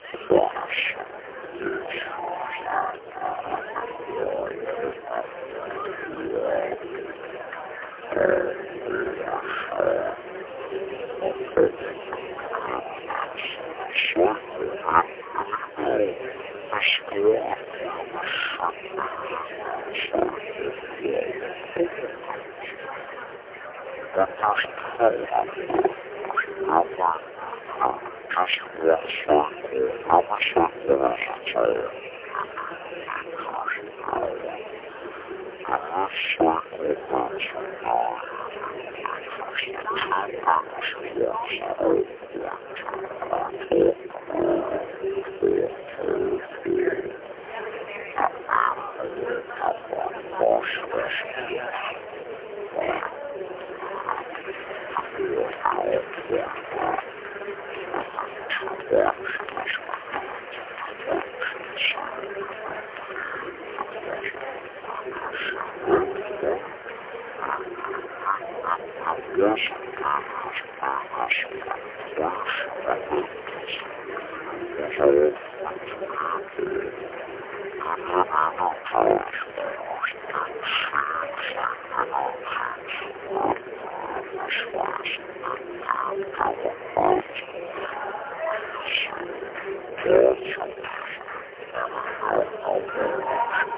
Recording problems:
phone-call audio; poor line; nothing above 3 kHz
wrong speed and pitch; too slow and too low; 0.5 times normal speed
murmuring crowd; loud; throughout; 8 dB below the speech

